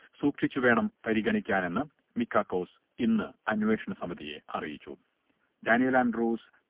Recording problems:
phone-call audio; poor line; nothing above 3.5 kHz

